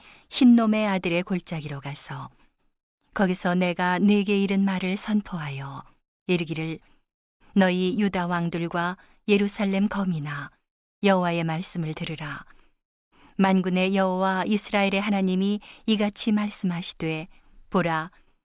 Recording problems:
high frequencies cut off; severe; nothing above 4 kHz

